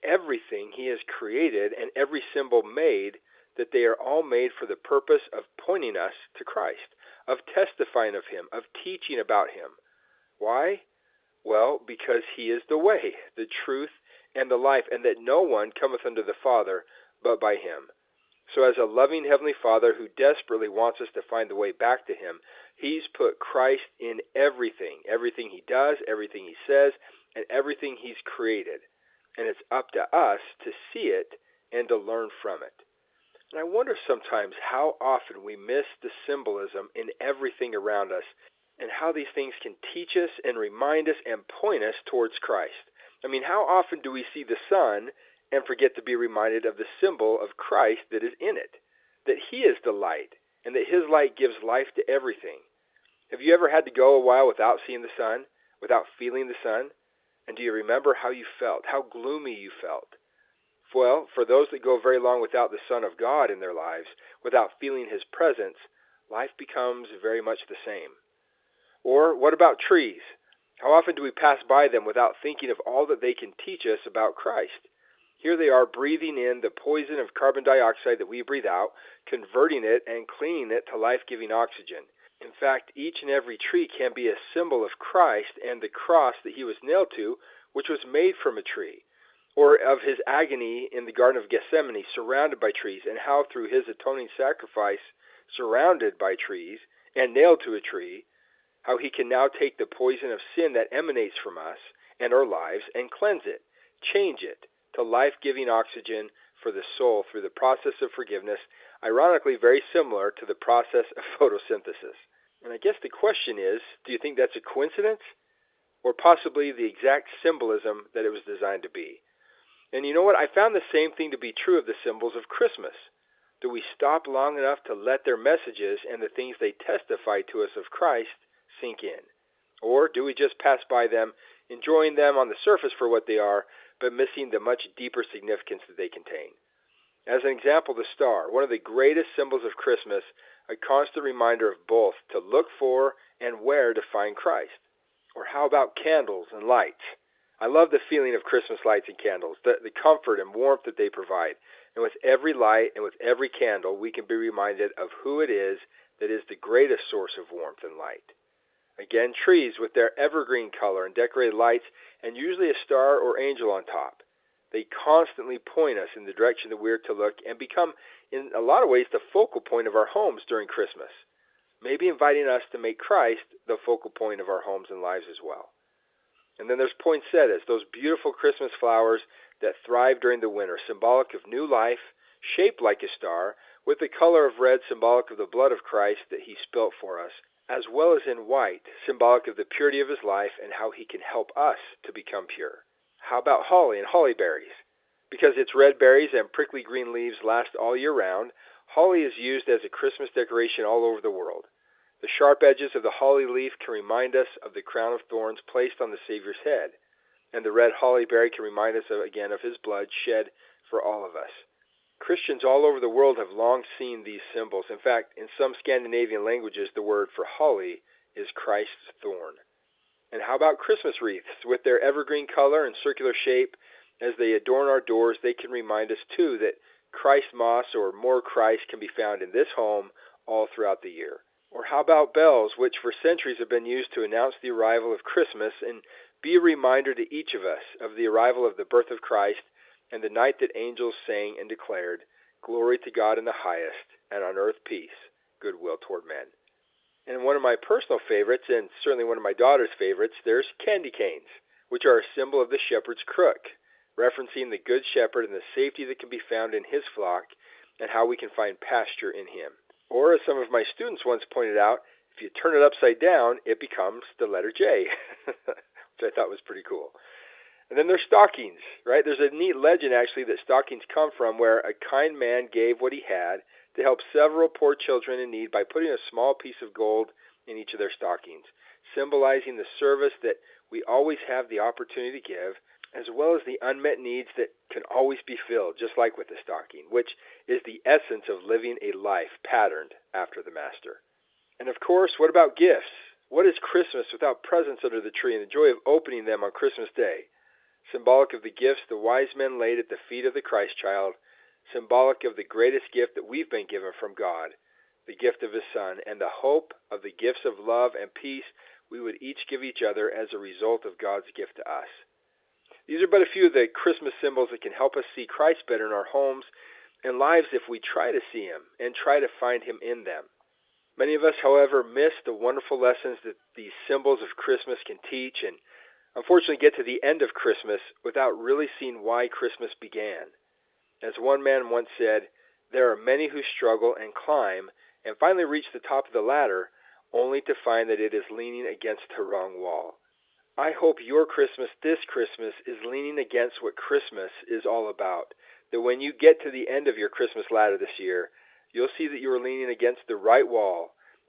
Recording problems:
phone-call audio

